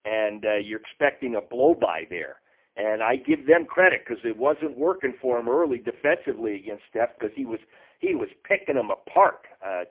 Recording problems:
phone-call audio; poor line

